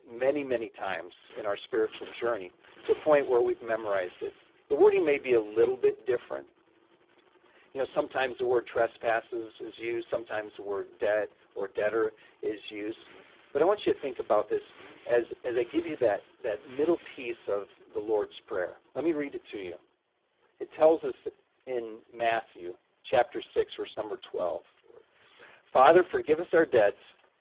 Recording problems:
phone-call audio; poor line
traffic noise; faint; throughout; 25 dB below the speech

